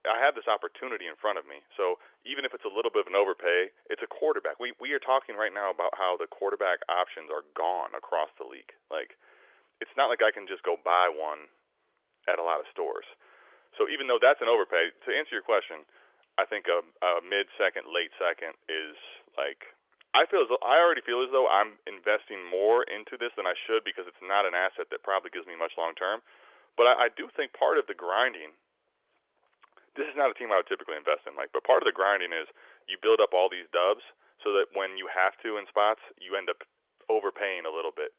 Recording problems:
phone-call audio; nothing above 3.5 kHz

